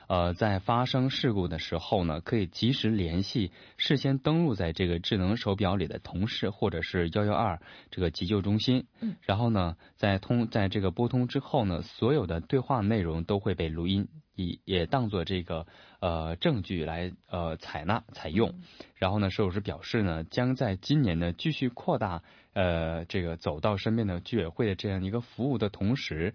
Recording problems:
high frequencies cut off; noticeable; nothing above 5 kHz
garbled, watery; slightly

